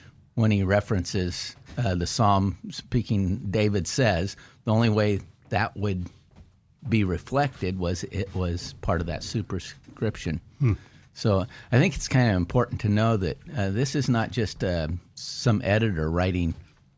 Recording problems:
high frequencies cut off; noticeable; nothing above 8 kHz

